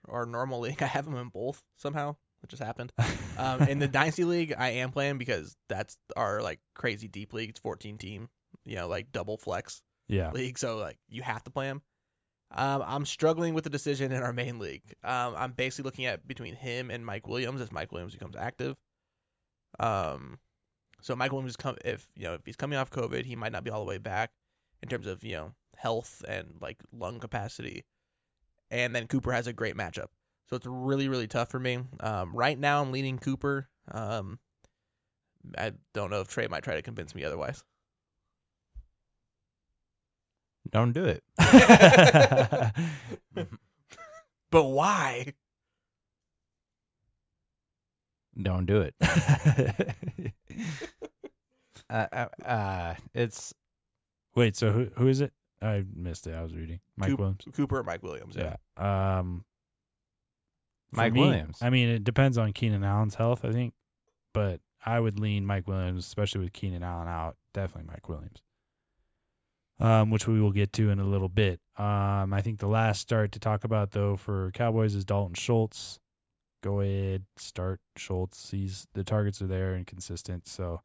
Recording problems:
high frequencies cut off; noticeable; nothing above 8 kHz

